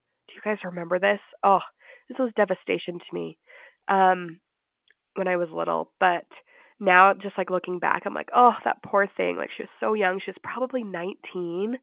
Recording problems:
phone-call audio

